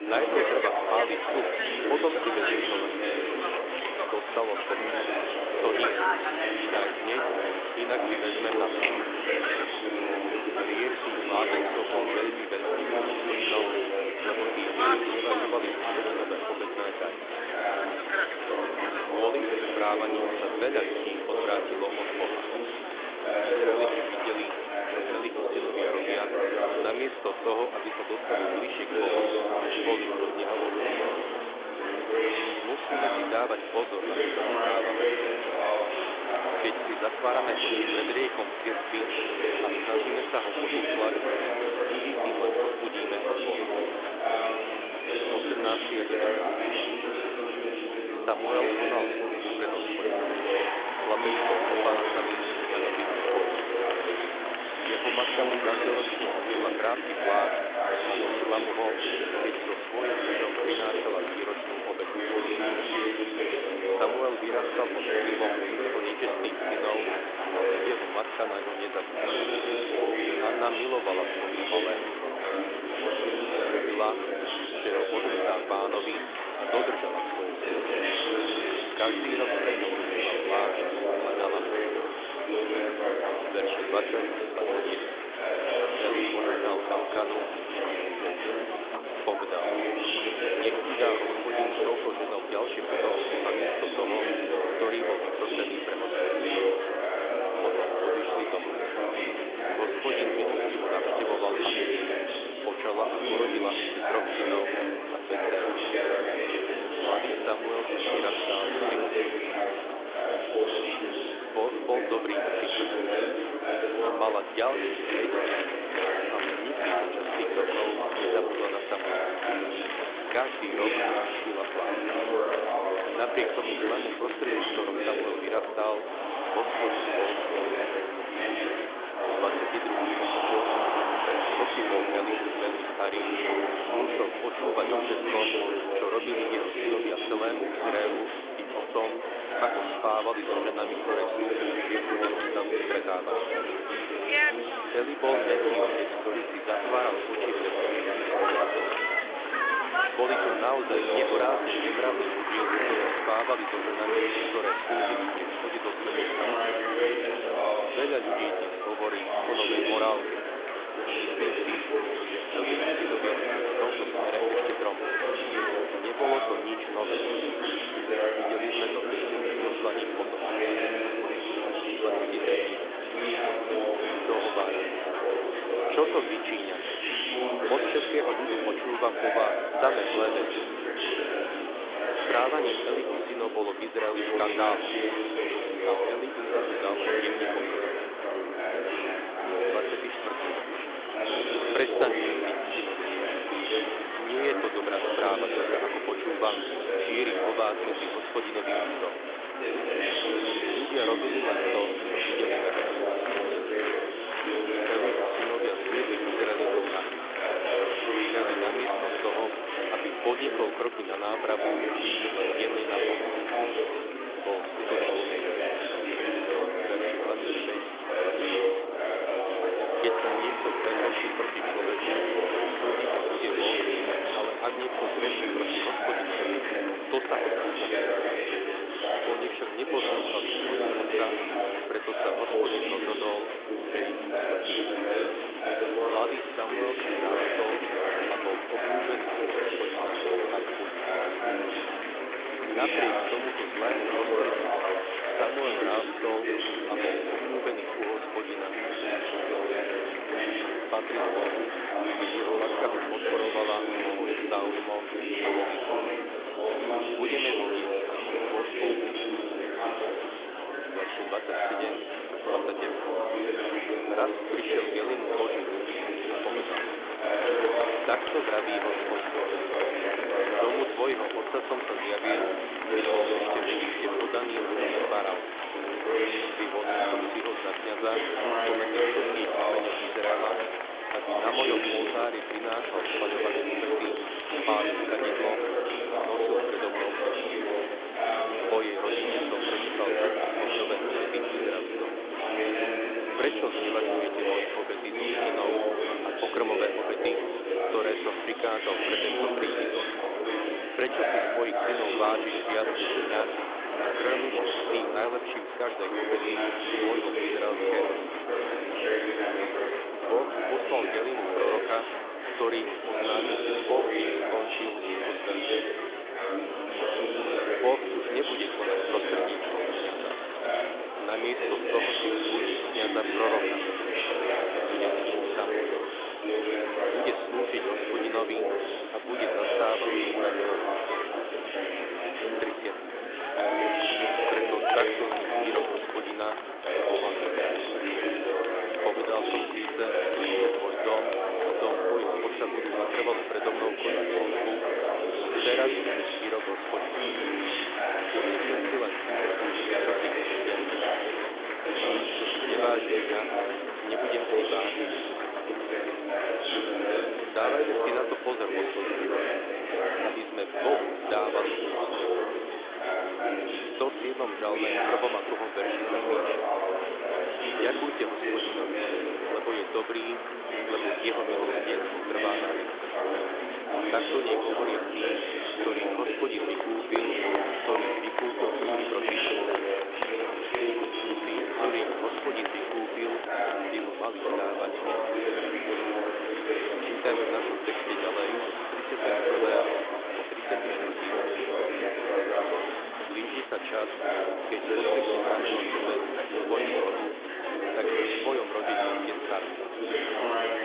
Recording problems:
thin; very; fading below 300 Hz
phone-call audio; nothing above 3.5 kHz
murmuring crowd; very loud; throughout; 4 dB above the speech

